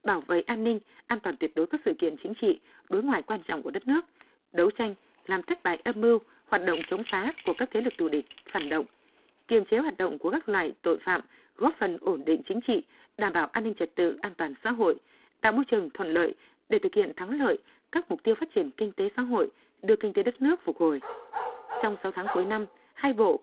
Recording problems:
phone-call audio; poor line; nothing above 3.5 kHz
jangling keys; noticeable; from 6.5 to 9.5 s; peak 10 dB below the speech
dog barking; noticeable; from 21 to 23 s; peak 6 dB below the speech

